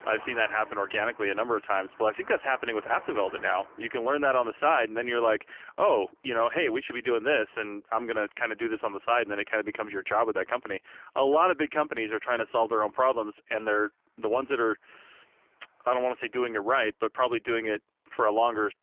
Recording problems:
phone-call audio; poor line; nothing above 3 kHz
traffic noise; faint; throughout; 20 dB below the speech

